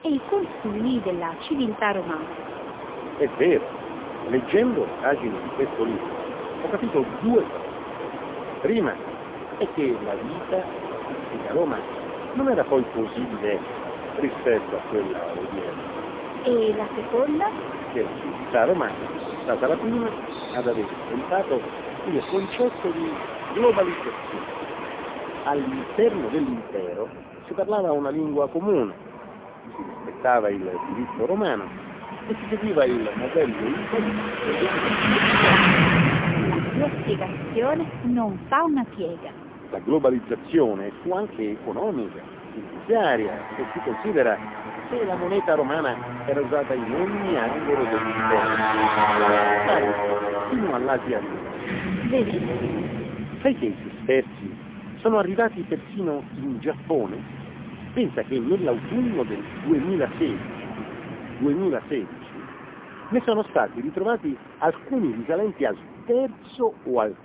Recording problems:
phone-call audio; poor line; nothing above 3 kHz
traffic noise; loud; throughout; 3 dB below the speech

